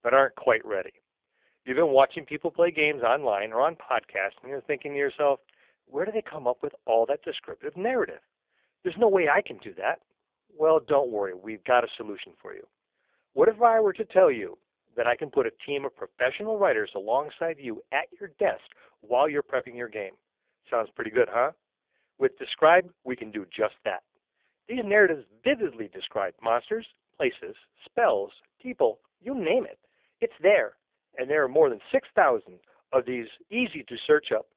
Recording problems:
phone-call audio; poor line; nothing above 3.5 kHz

